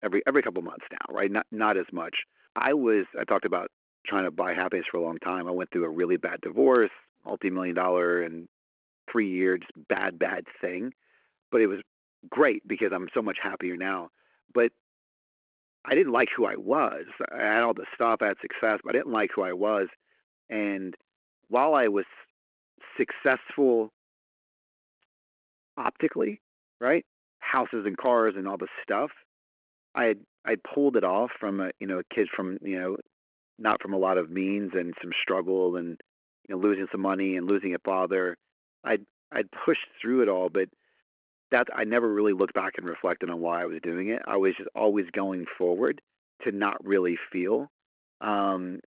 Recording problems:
phone-call audio

